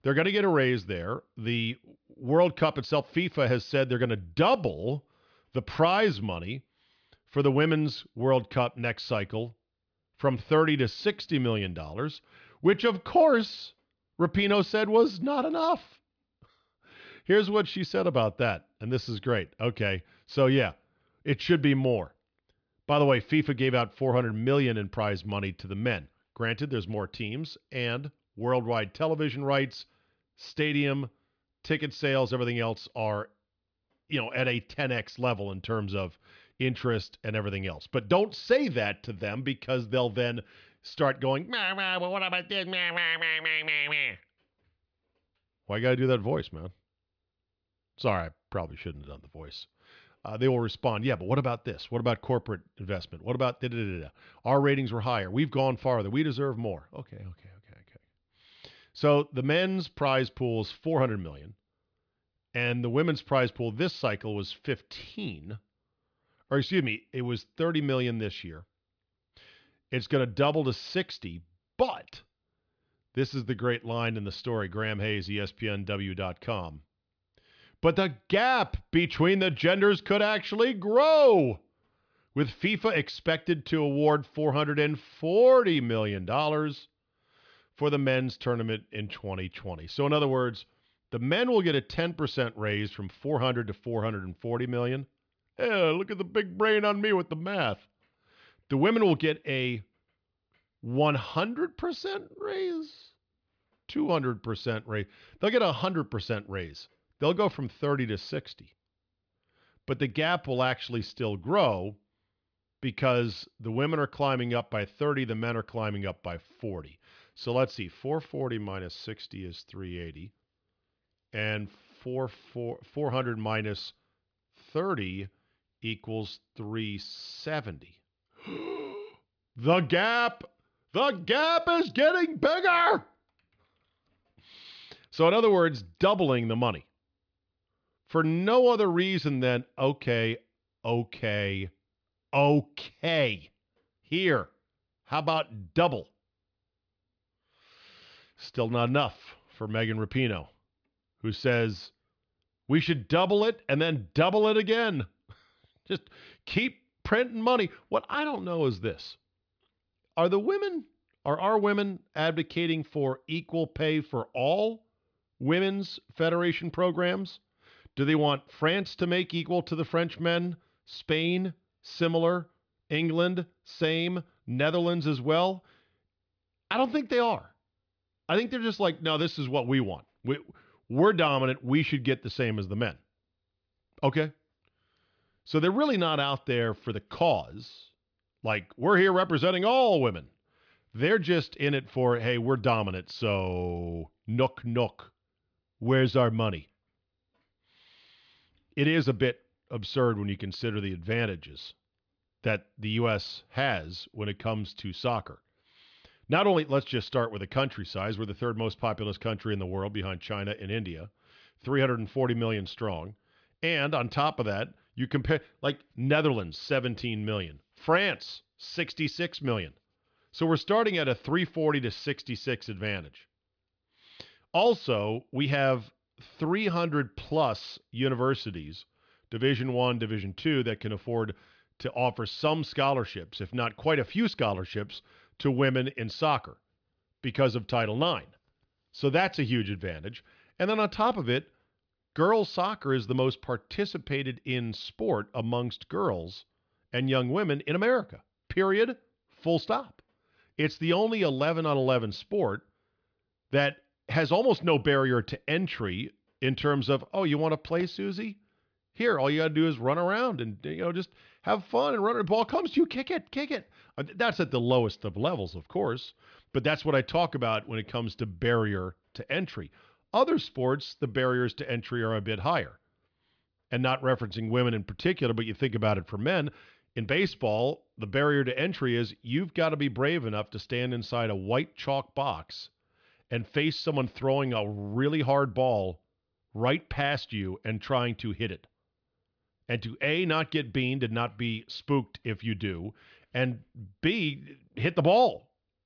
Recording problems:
high frequencies cut off; noticeable; nothing above 5.5 kHz

